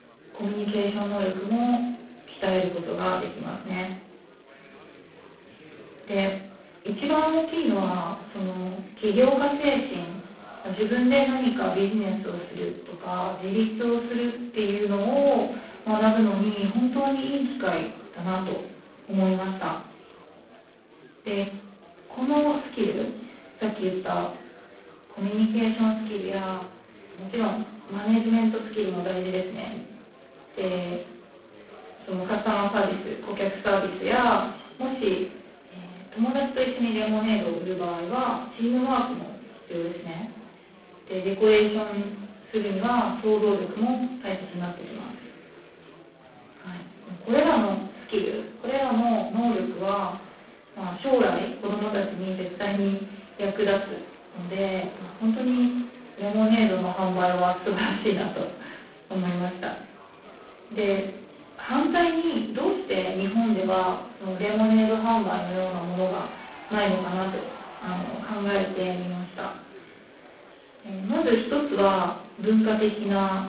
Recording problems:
phone-call audio; poor line; nothing above 4 kHz
off-mic speech; far
room echo; noticeable; dies away in 0.5 s
chatter from many people; faint; throughout; 20 dB below the speech

